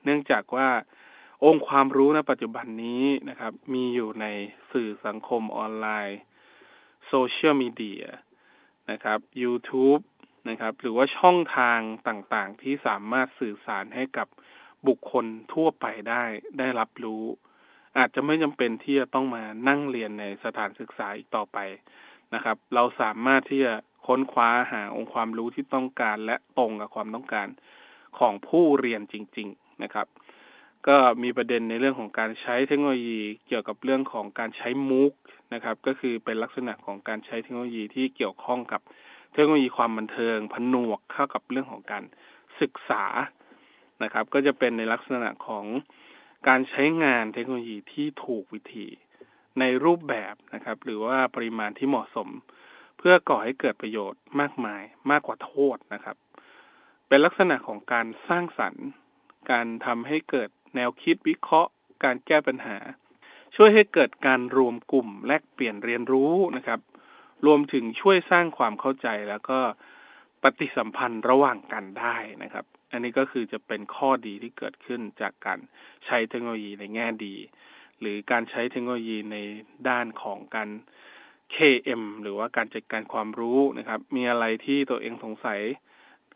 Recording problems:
phone-call audio; nothing above 3.5 kHz

